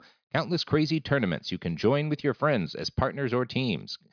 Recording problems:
high frequencies cut off; noticeable; nothing above 5.5 kHz

